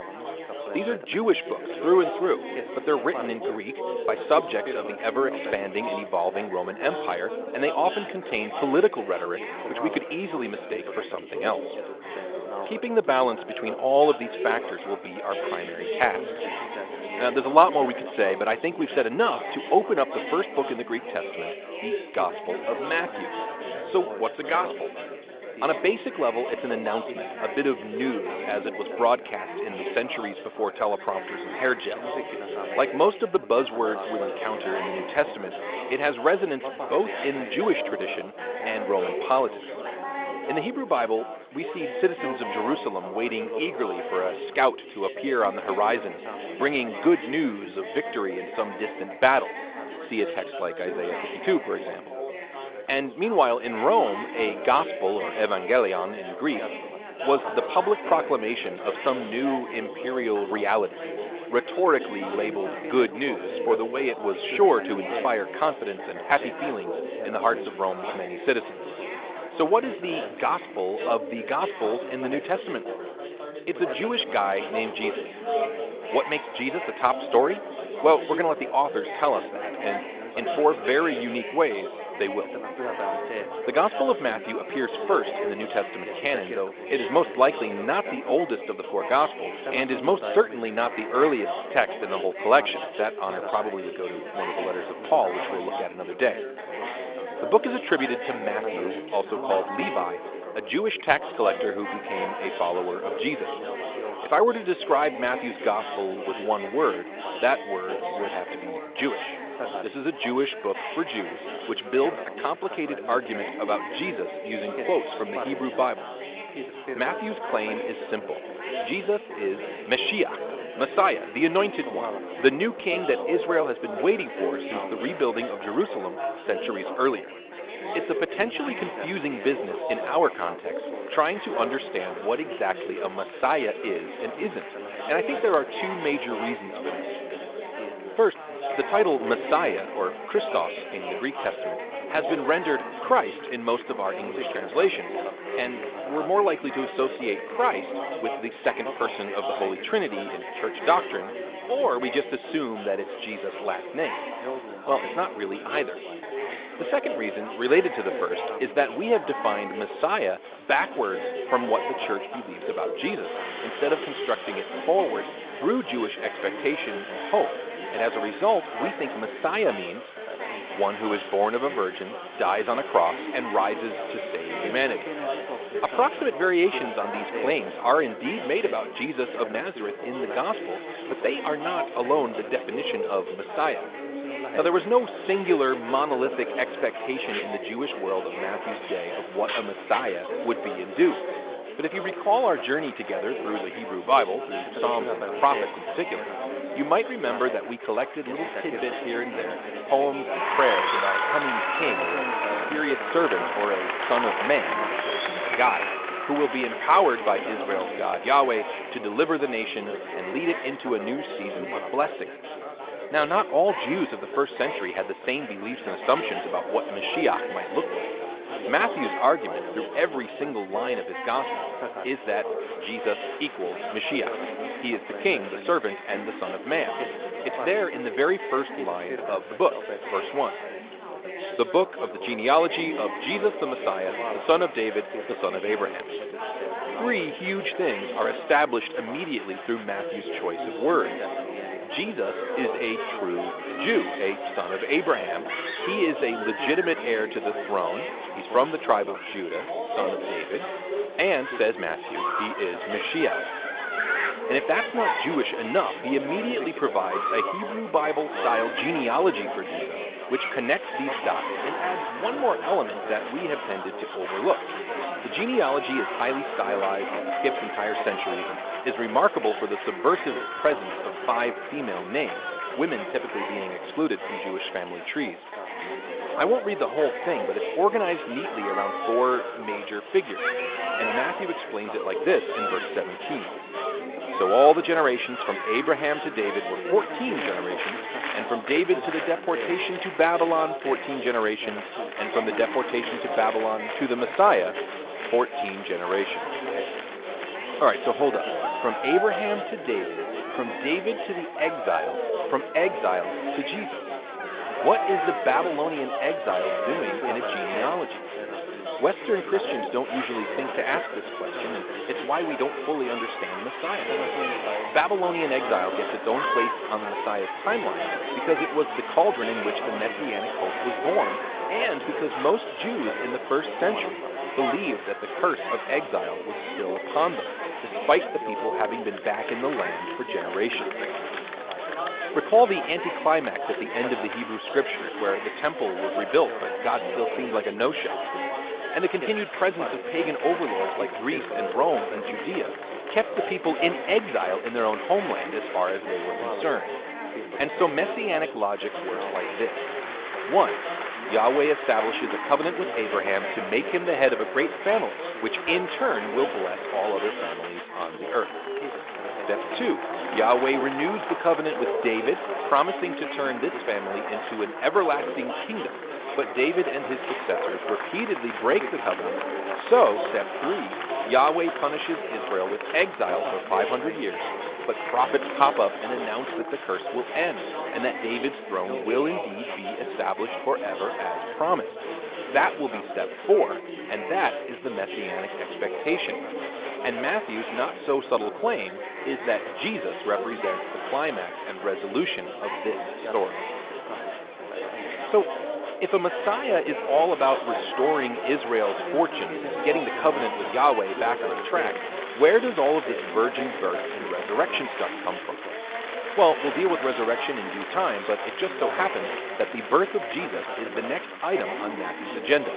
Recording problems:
phone-call audio
chatter from many people; loud; throughout; 6 dB below the speech

